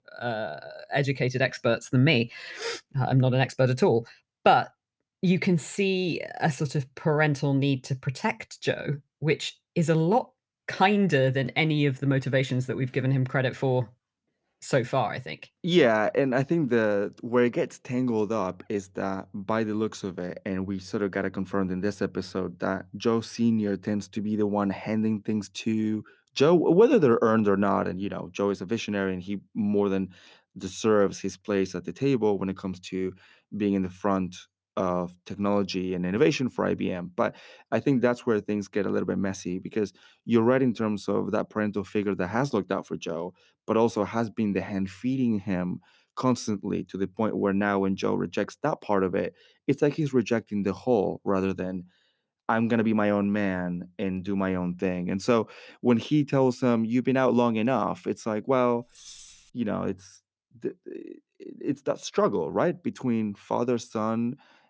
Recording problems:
high frequencies cut off; noticeable; nothing above 8 kHz
jangling keys; faint; at 59 s; peak 15 dB below the speech

